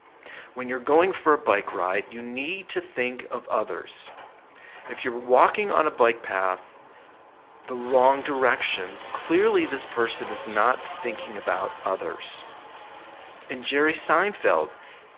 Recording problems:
phone-call audio
traffic noise; noticeable; throughout; 15 dB below the speech

